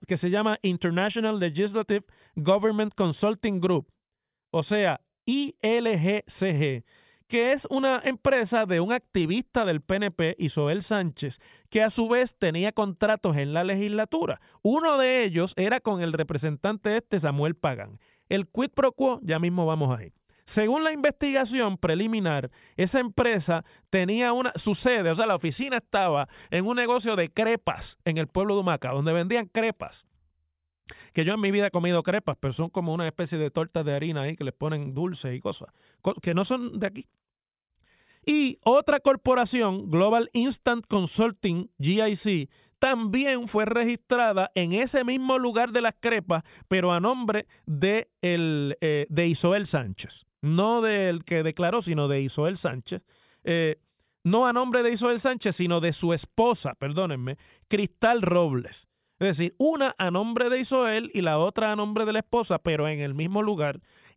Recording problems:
high frequencies cut off; severe; nothing above 4 kHz

